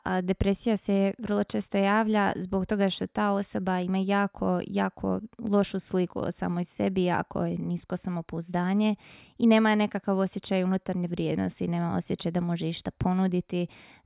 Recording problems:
high frequencies cut off; severe; nothing above 4 kHz

